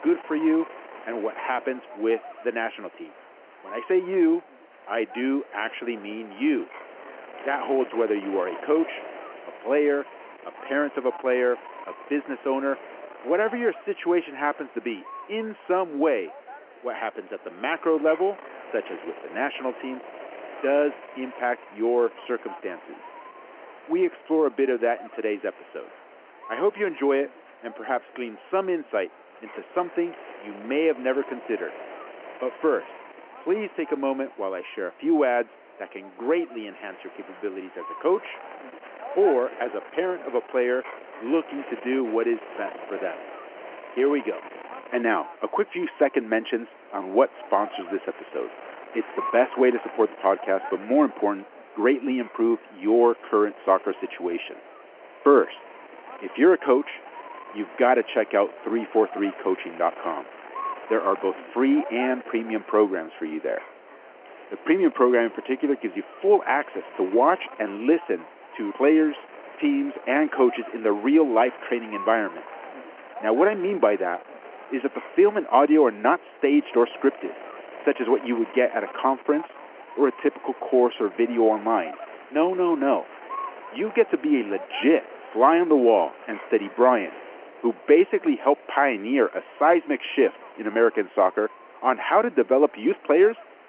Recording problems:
phone-call audio
wind noise on the microphone; occasional gusts; 15 dB below the speech

